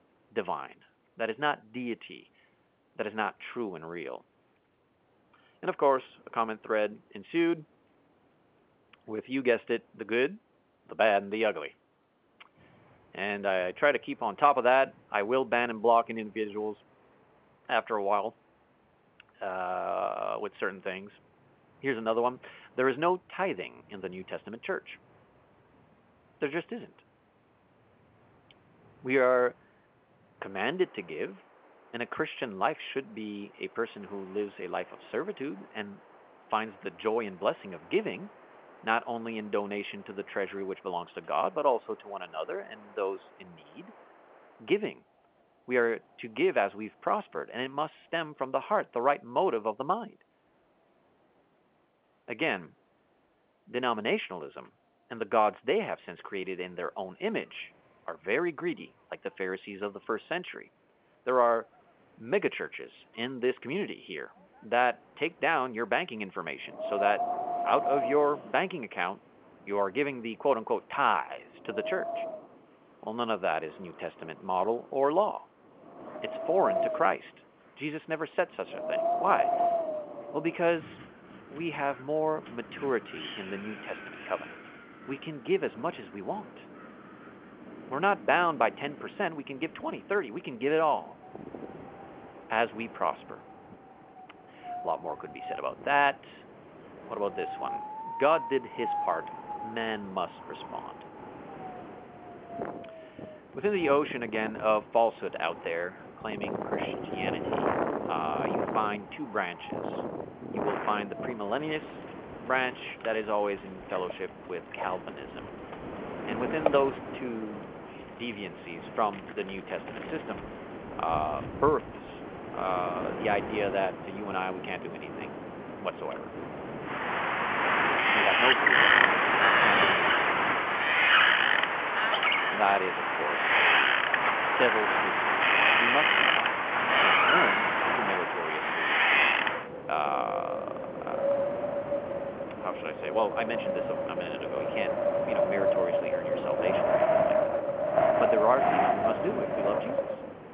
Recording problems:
phone-call audio
wind in the background; very loud; throughout; 4 dB above the speech

